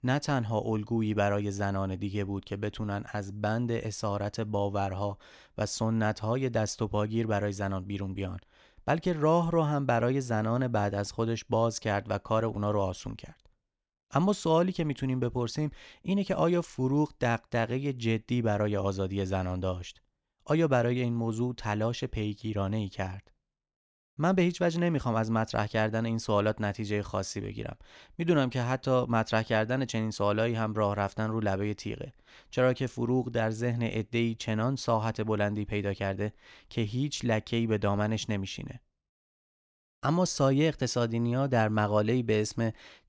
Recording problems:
high frequencies cut off; noticeable; nothing above 8 kHz

